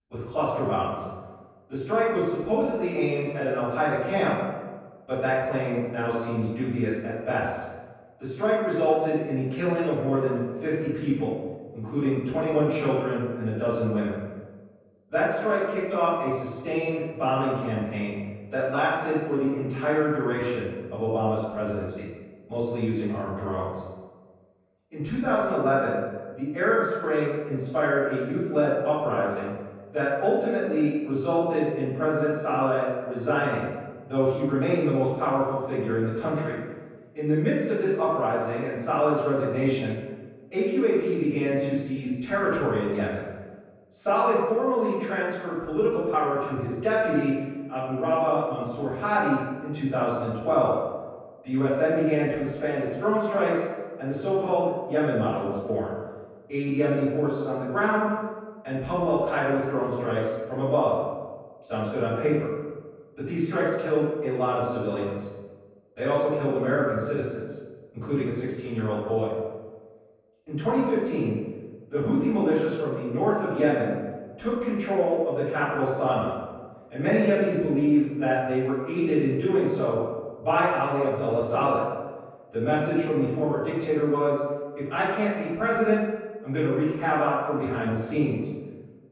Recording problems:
room echo; strong; dies away in 1.2 s
off-mic speech; far
high frequencies cut off; severe; nothing above 4 kHz

